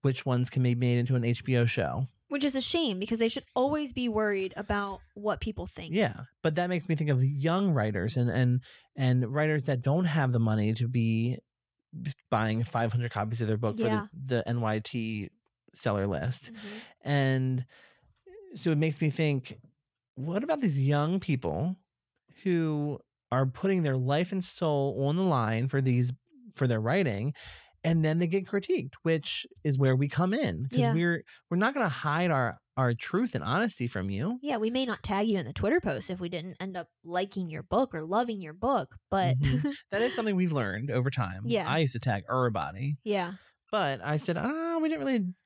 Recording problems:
high frequencies cut off; severe; nothing above 4 kHz

